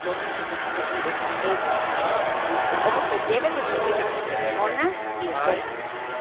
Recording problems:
phone-call audio; poor line; nothing above 3.5 kHz
traffic noise; very loud; throughout; 3 dB above the speech

